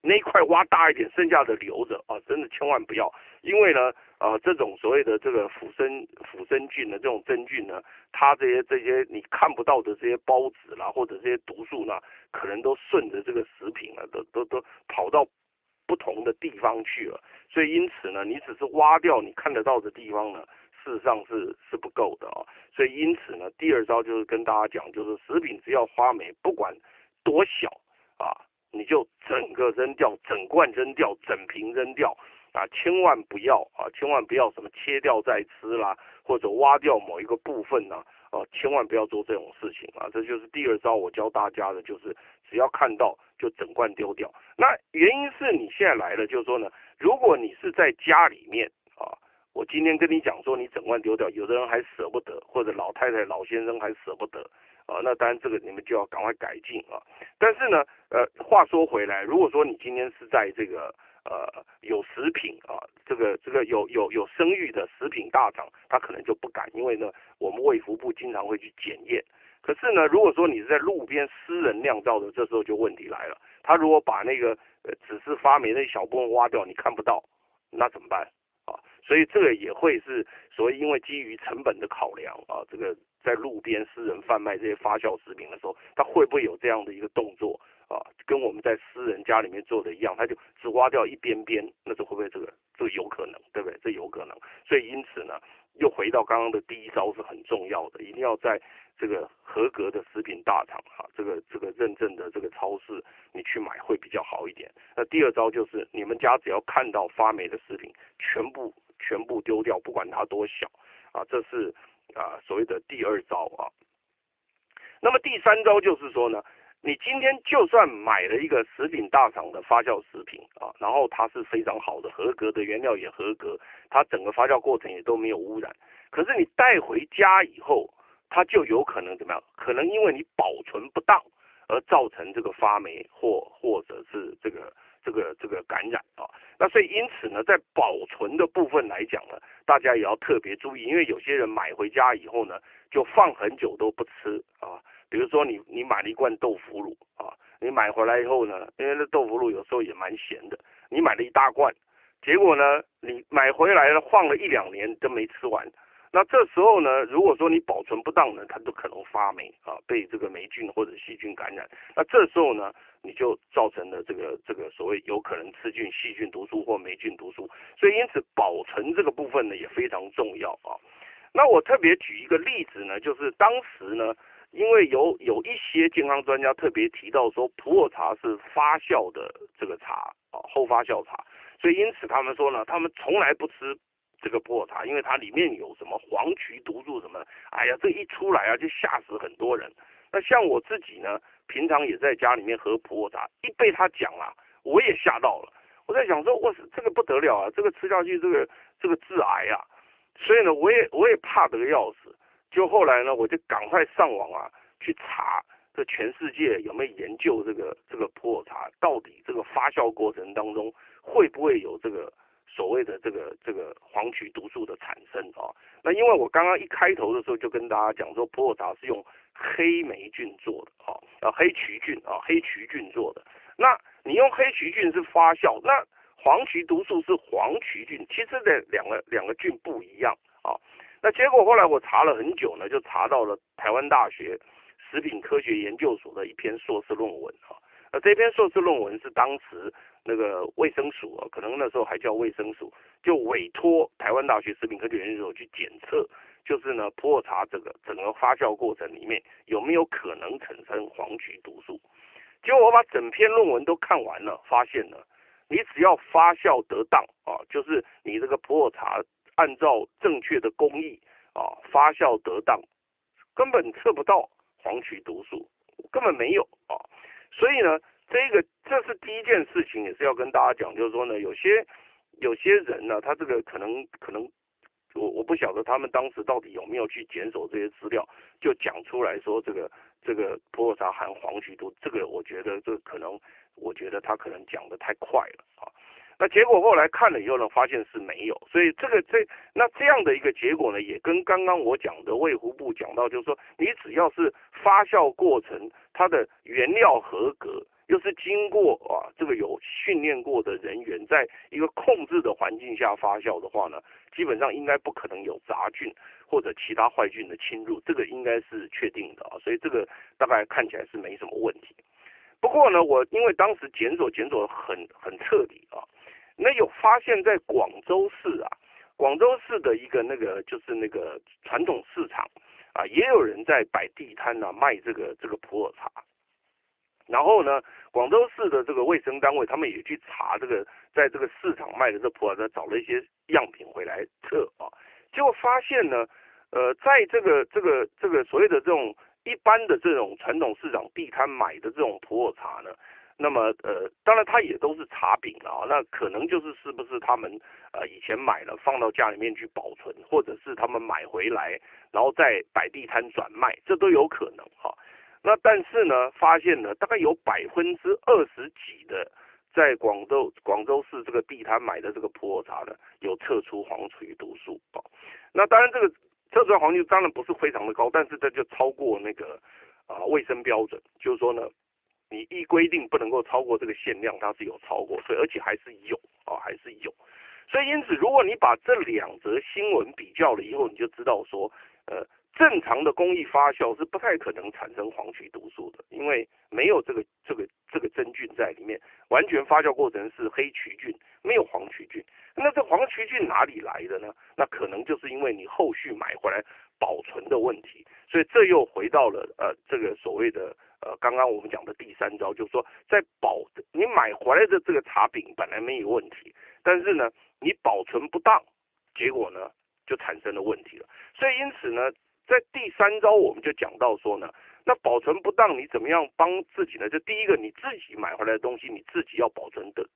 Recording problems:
phone-call audio; nothing above 3 kHz

